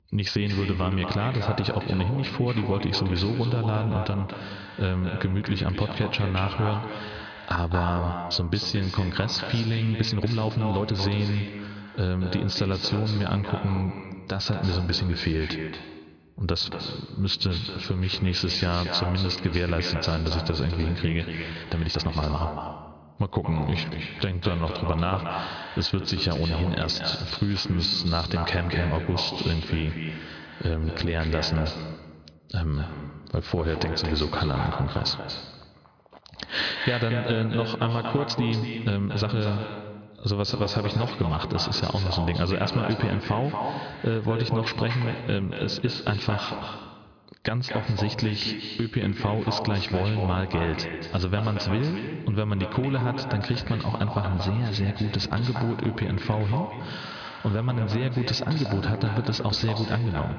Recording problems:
echo of what is said; strong; throughout; 230 ms later, 7 dB below the speech
high frequencies cut off; noticeable; nothing above 5.5 kHz
squashed, flat; somewhat
uneven, jittery; strongly; from 10 to 39 s

